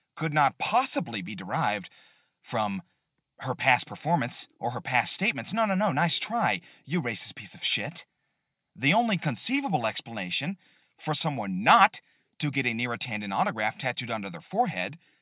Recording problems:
high frequencies cut off; severe; nothing above 4 kHz

